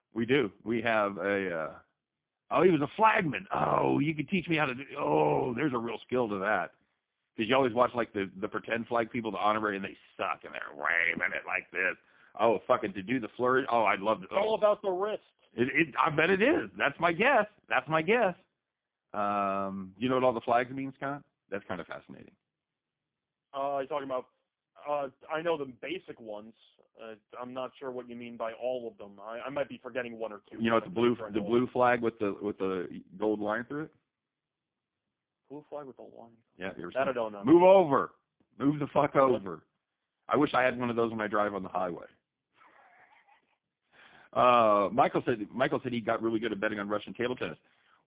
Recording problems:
phone-call audio; poor line

